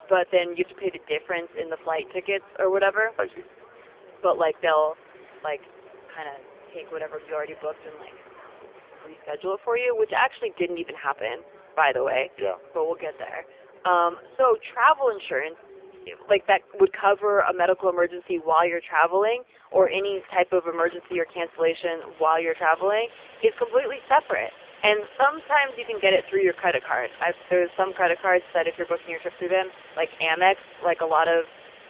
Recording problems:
phone-call audio; poor line; nothing above 3 kHz
traffic noise; faint; throughout; 25 dB below the speech

